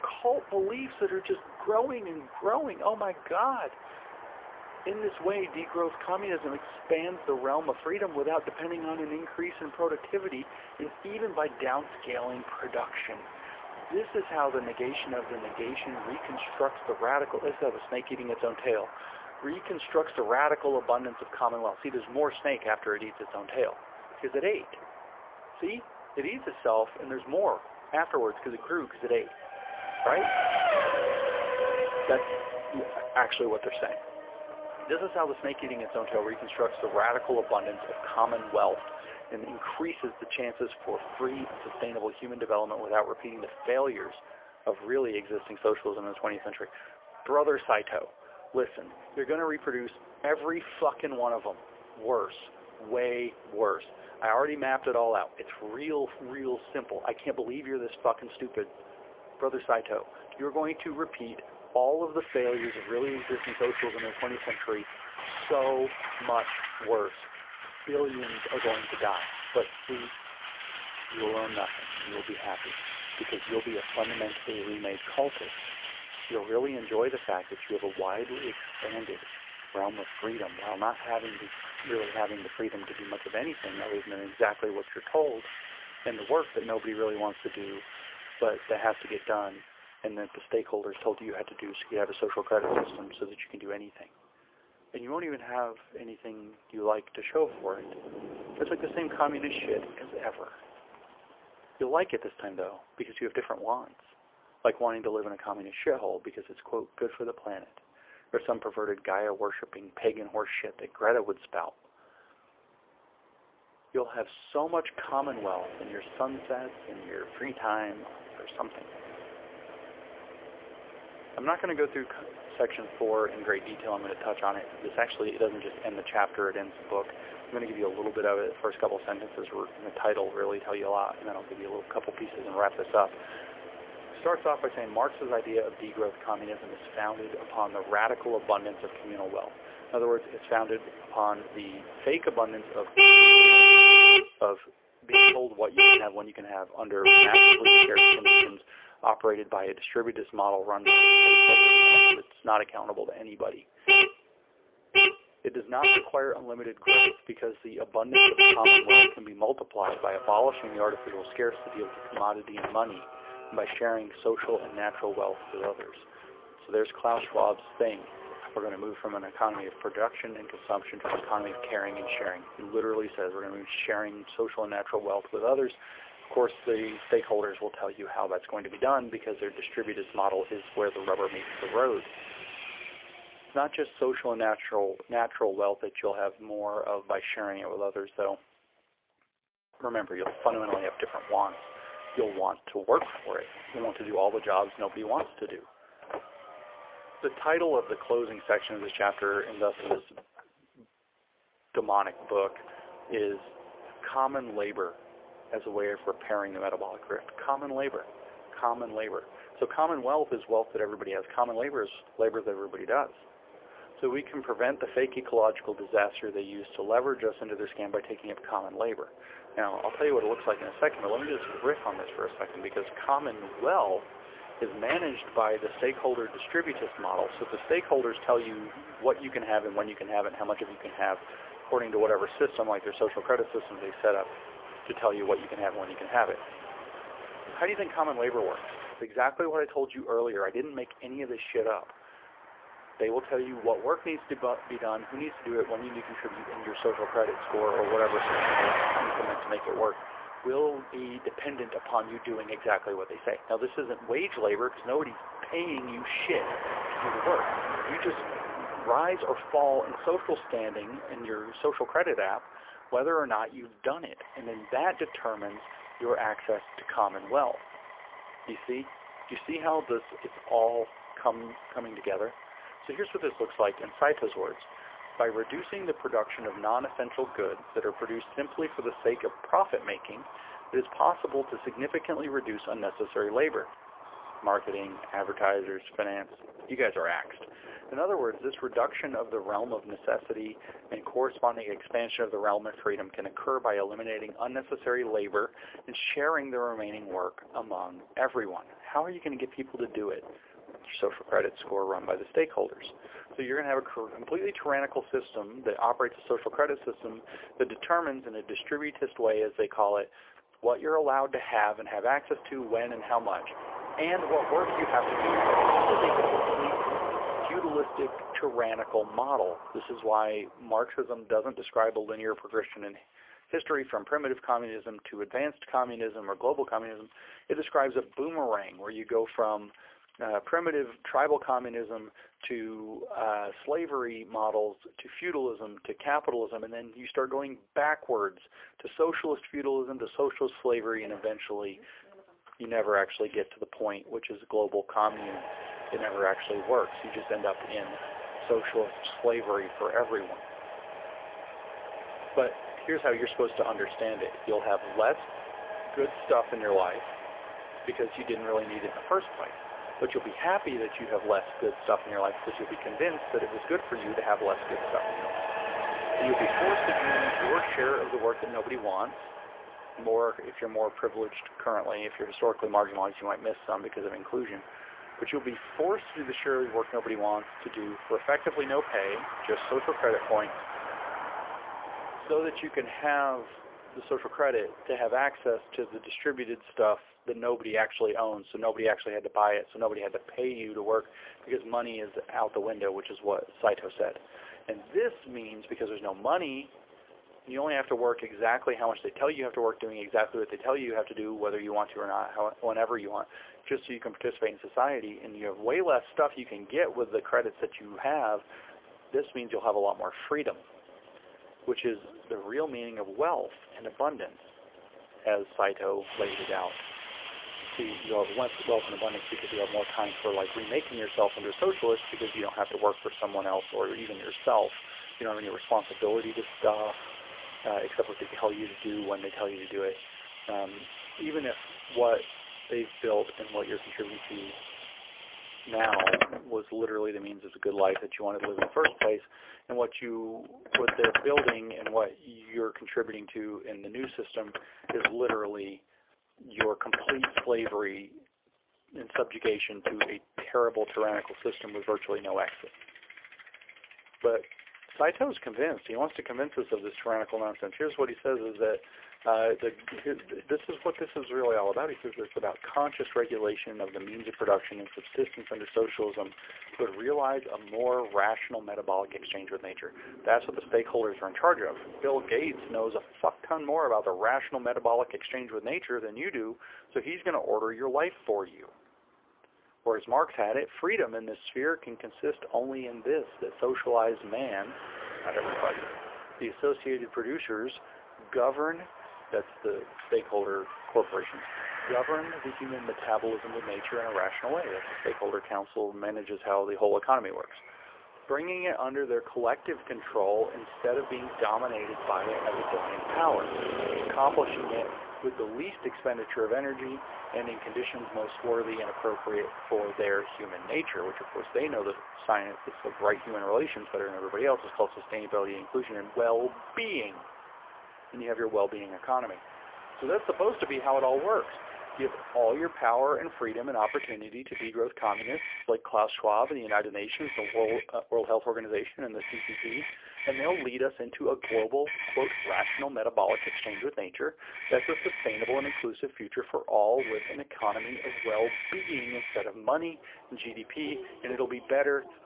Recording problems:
phone-call audio; poor line; nothing above 3.5 kHz
traffic noise; very loud; throughout; 6 dB above the speech

